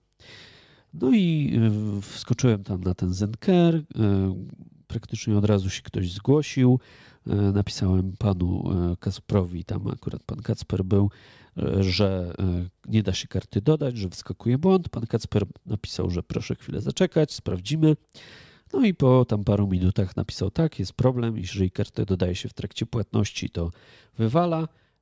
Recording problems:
high frequencies cut off; noticeable; nothing above 8 kHz

